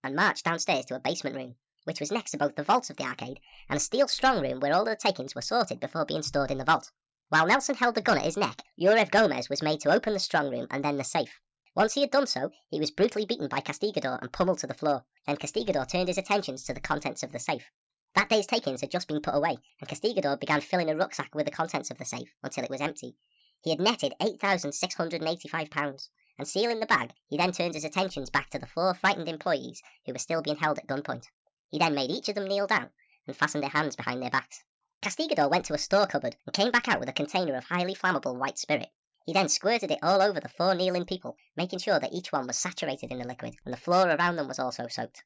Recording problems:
wrong speed and pitch; too fast and too high; 1.5 times normal speed
high frequencies cut off; noticeable; nothing above 8 kHz

